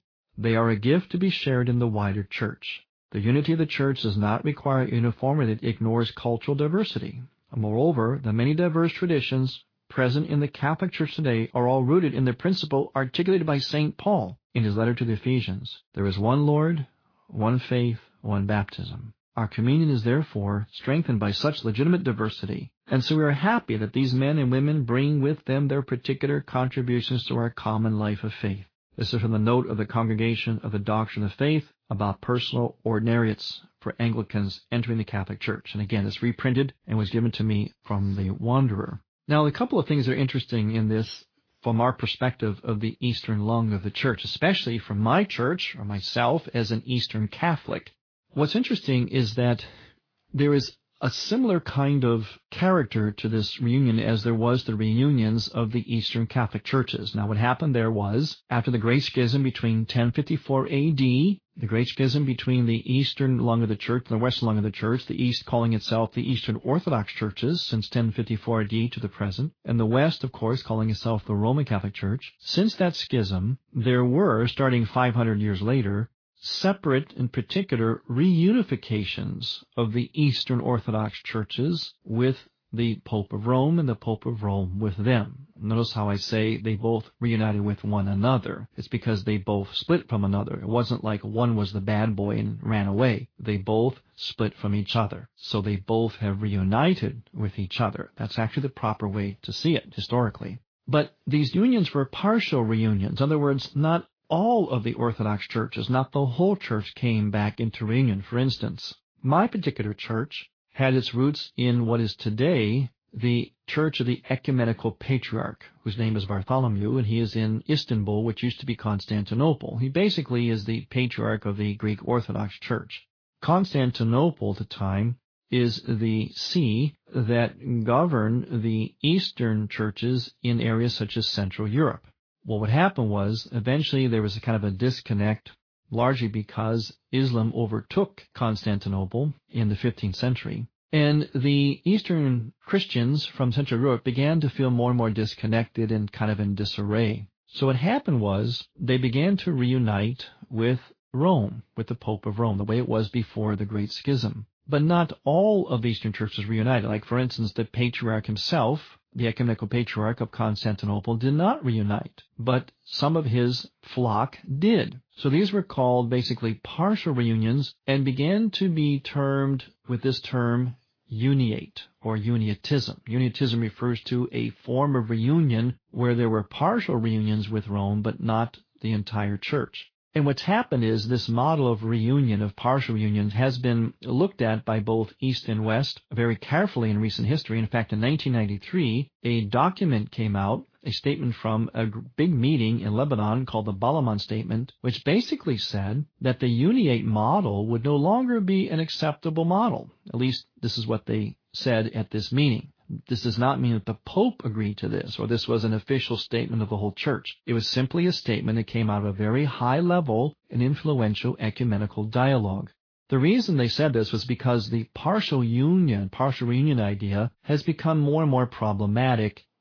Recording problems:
high frequencies cut off; noticeable; nothing above 5.5 kHz
garbled, watery; slightly

